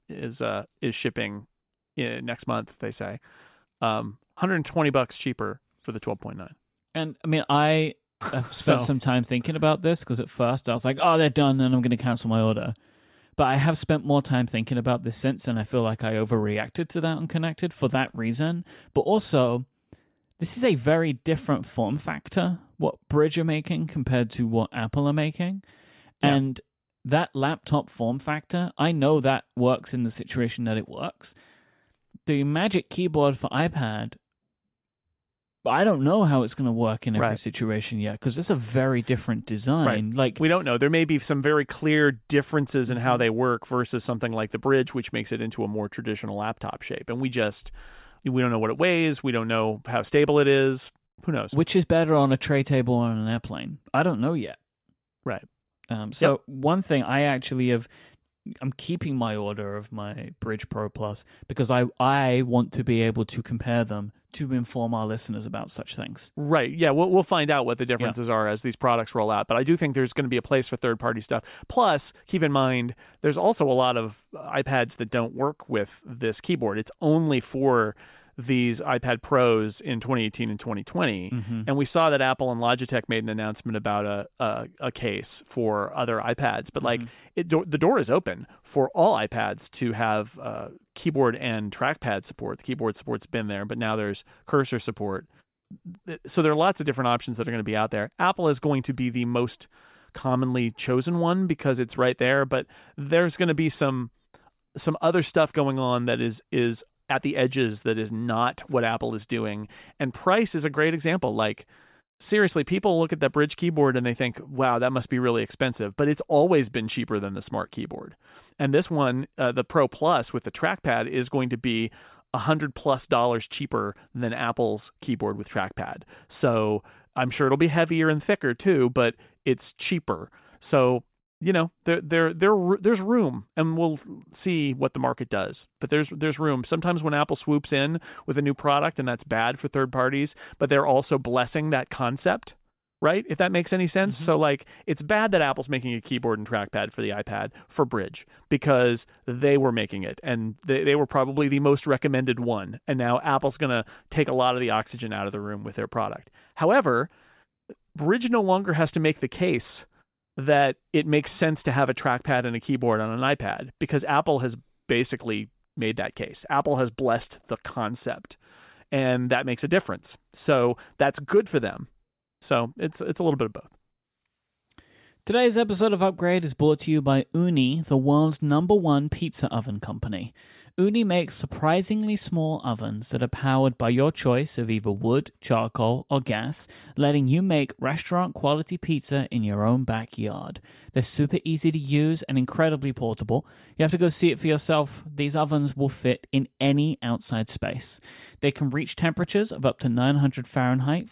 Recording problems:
high frequencies cut off; severe; nothing above 4 kHz

